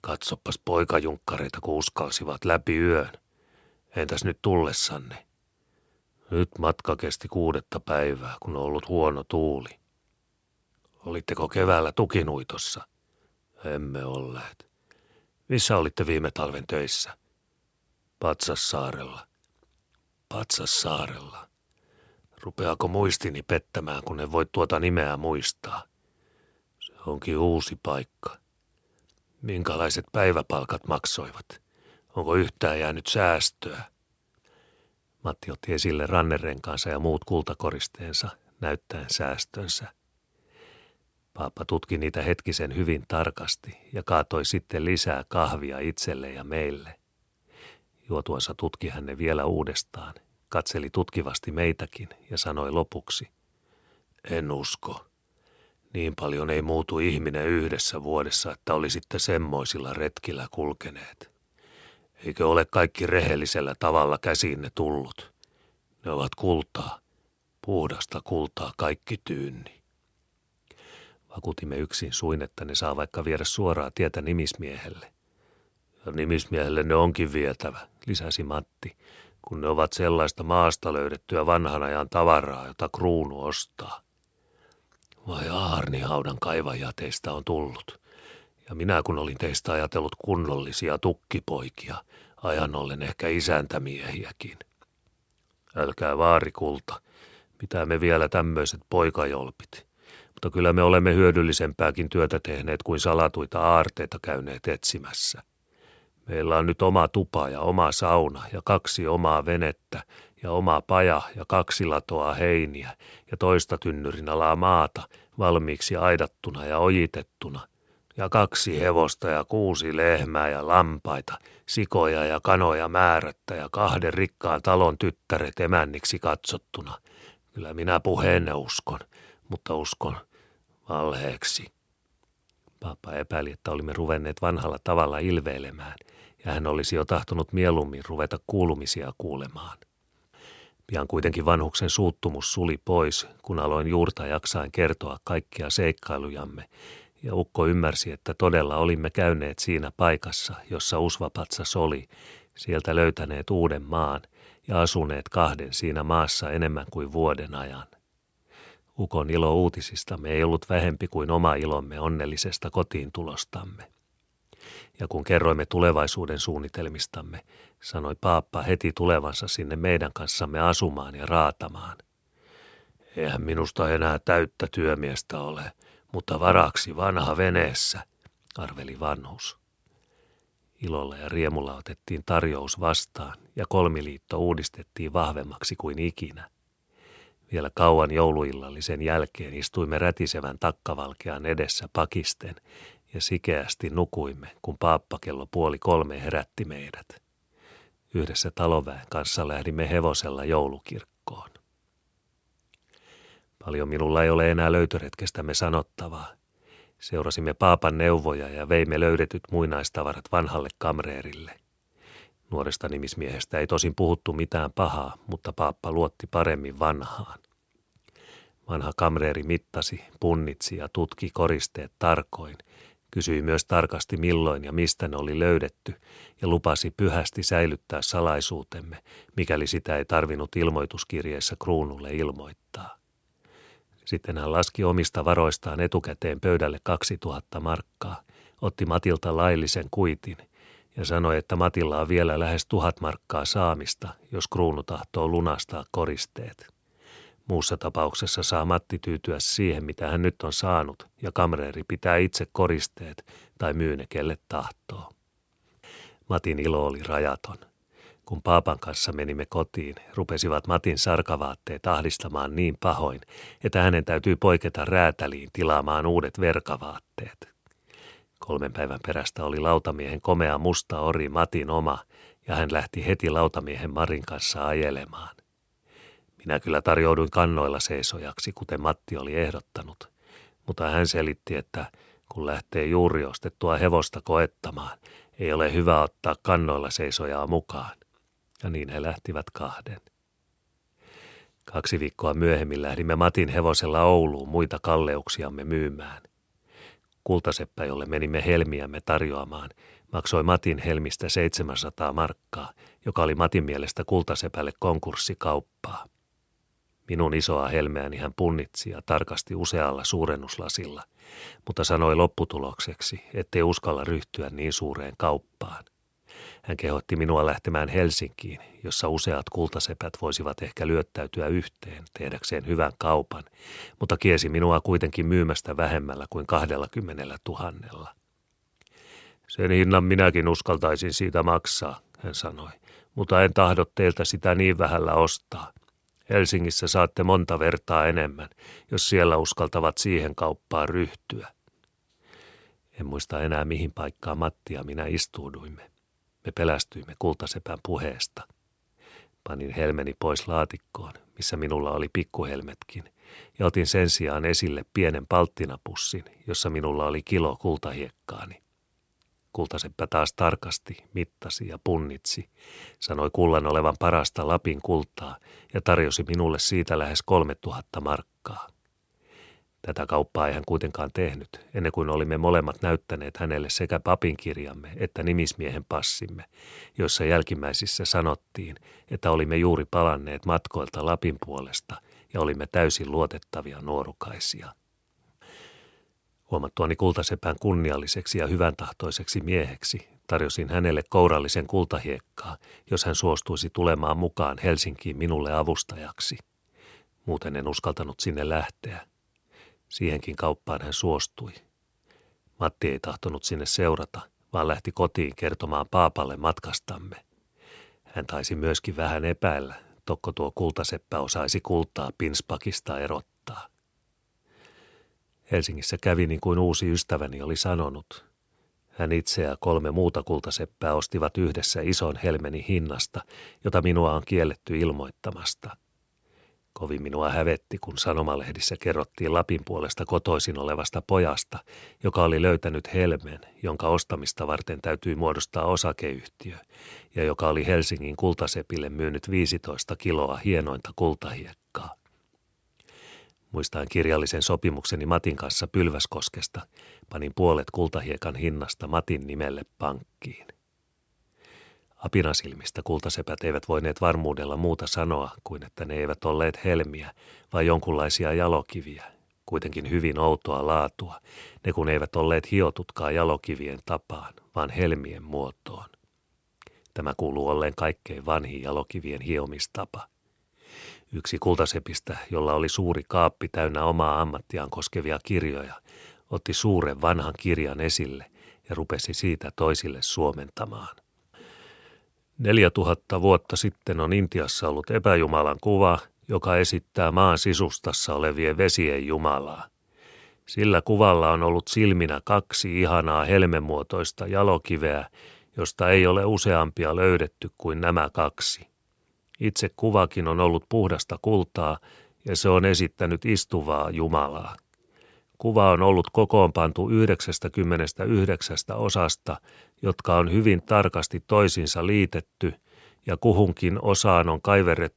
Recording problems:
high frequencies cut off; noticeable; nothing above 8 kHz

